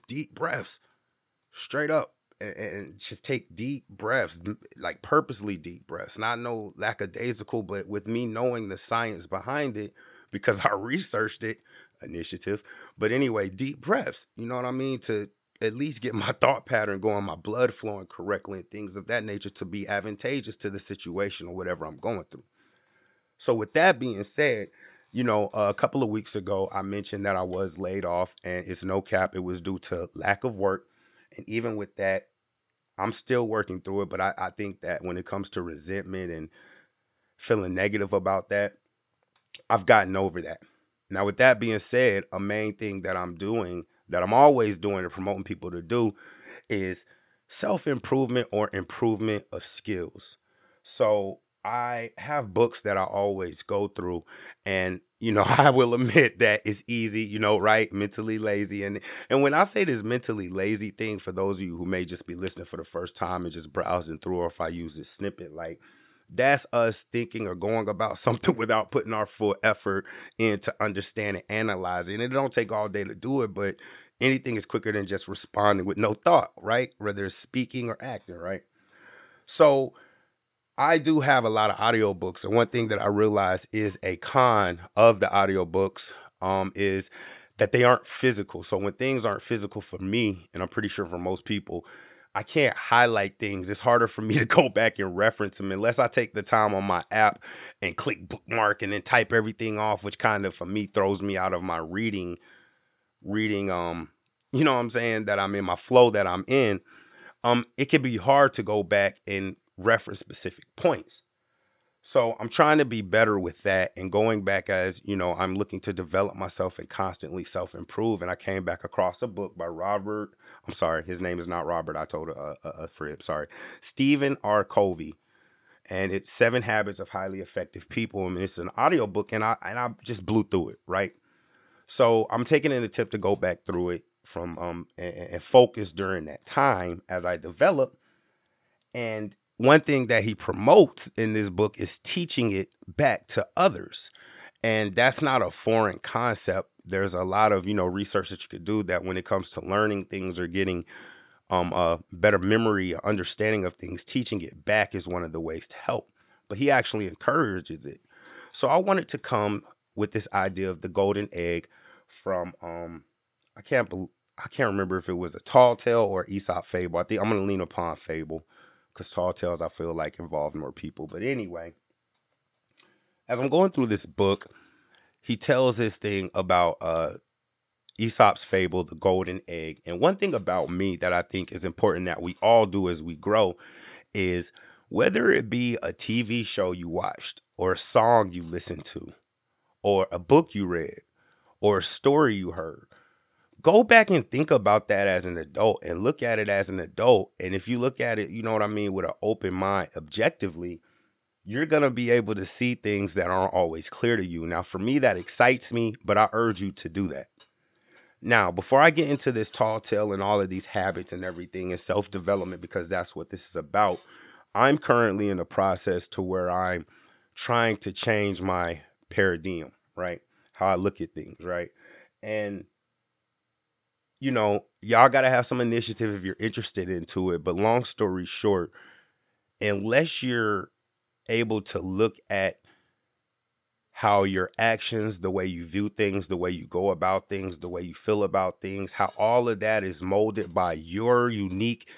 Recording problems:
high frequencies cut off; severe; nothing above 4 kHz

